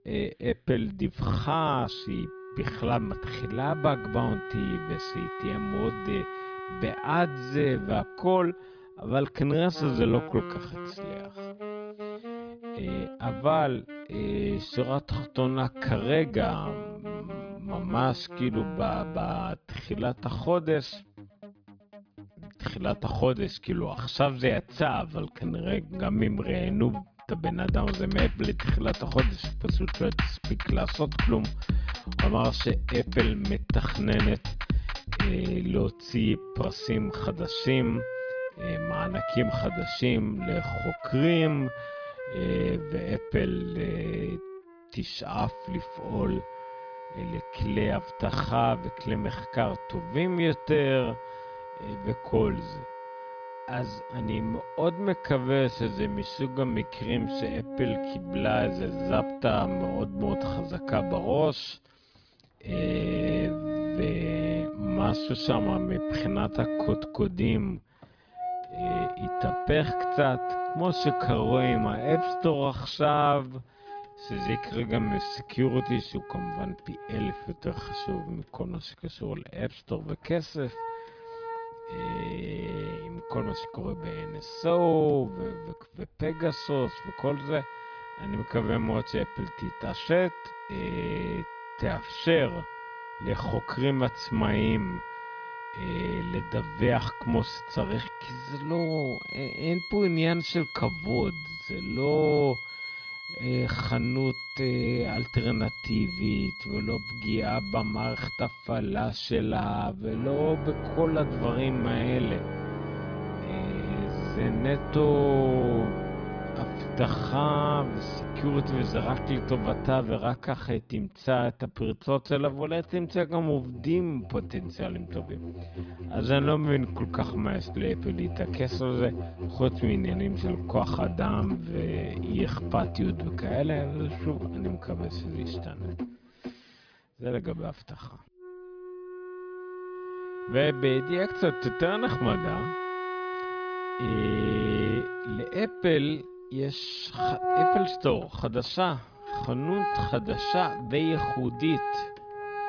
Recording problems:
wrong speed, natural pitch; too slow; 0.6 times normal speed
high frequencies cut off; noticeable; nothing above 5.5 kHz
background music; loud; throughout; 6 dB below the speech

